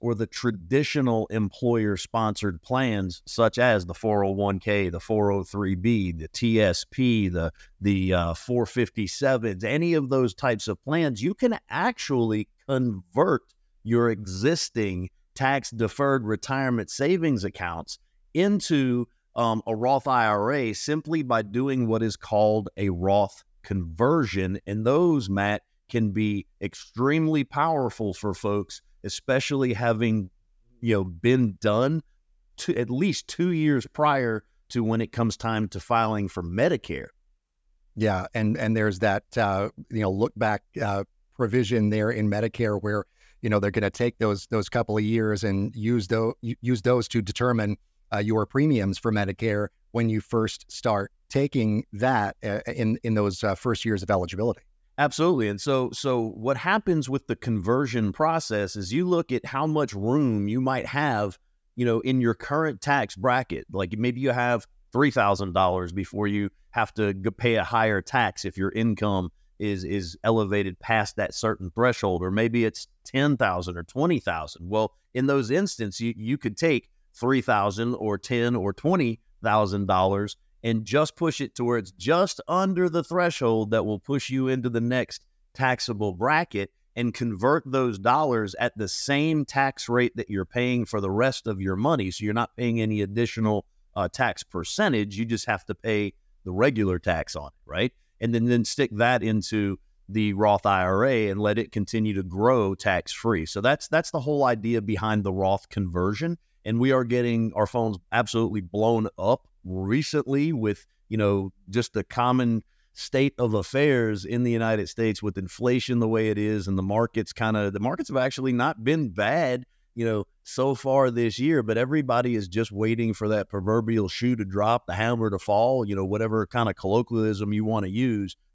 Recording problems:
high frequencies cut off; noticeable; nothing above 8 kHz

